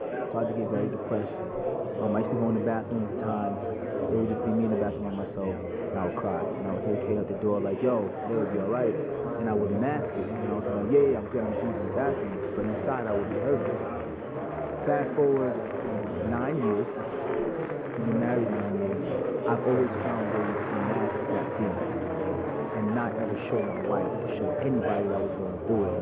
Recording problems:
muffled; very; fading above 3.5 kHz
high frequencies cut off; severe; nothing above 4 kHz
murmuring crowd; loud; throughout; 1 dB below the speech

